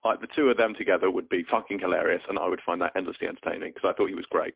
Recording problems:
phone-call audio; poor line; nothing above 3.5 kHz

